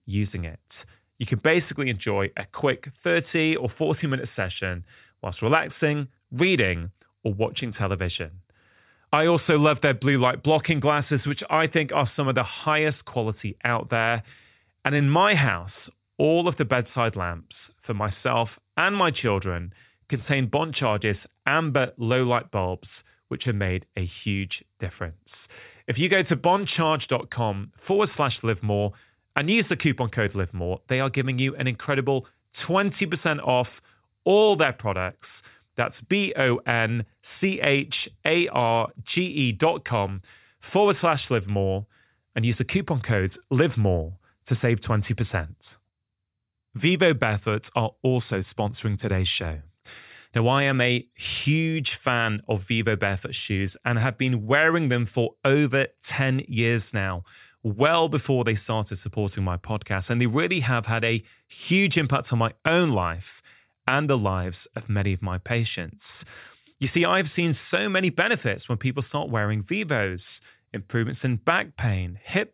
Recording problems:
high frequencies cut off; severe; nothing above 4 kHz

